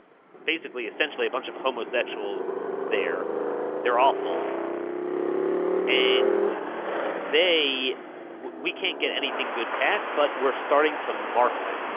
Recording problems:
phone-call audio; nothing above 3.5 kHz
traffic noise; loud; throughout; 3 dB below the speech

